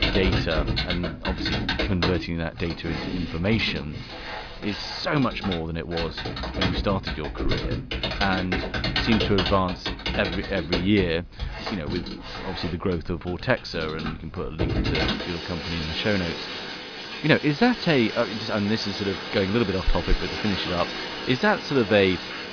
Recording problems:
high frequencies cut off; noticeable; nothing above 5.5 kHz
household noises; loud; throughout; 3 dB below the speech

